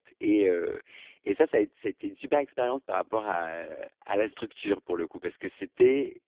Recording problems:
phone-call audio; poor line

